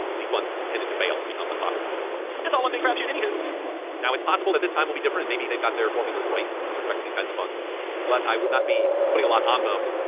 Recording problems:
wrong speed, natural pitch; too fast; 1.7 times normal speed
phone-call audio; nothing above 3.5 kHz
wind in the background; loud; throughout; 2 dB below the speech
rain or running water; faint; from 7 s on; 25 dB below the speech

